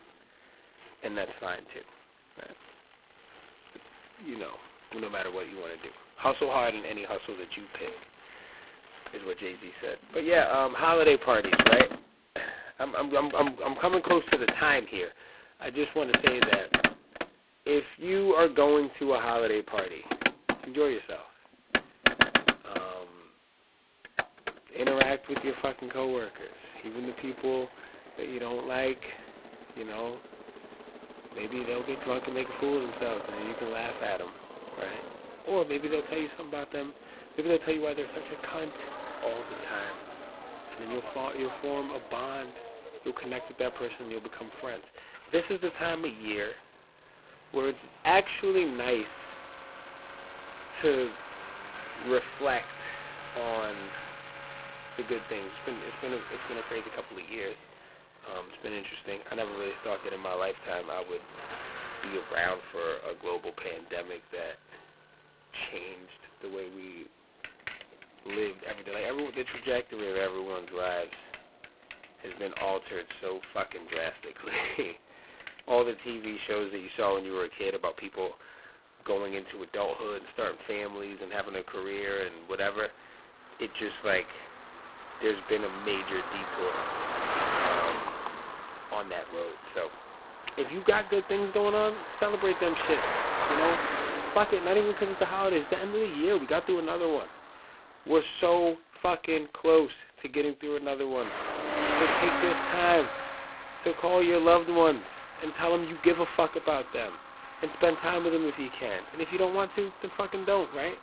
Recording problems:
phone-call audio; poor line; nothing above 4 kHz
traffic noise; loud; throughout; 3 dB below the speech

